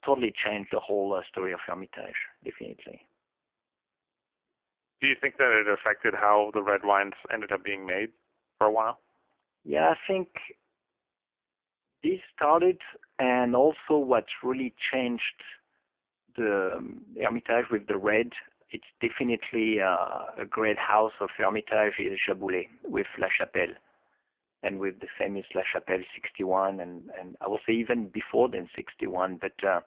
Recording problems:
phone-call audio; poor line; nothing above 3 kHz

